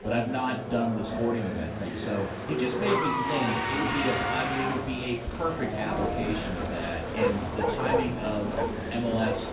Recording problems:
off-mic speech; far
high frequencies cut off; severe; nothing above 4 kHz
room echo; slight; dies away in 0.4 s
animal sounds; loud; throughout; 1 dB below the speech
traffic noise; loud; throughout; as loud as the speech
murmuring crowd; loud; throughout; 2 dB below the speech

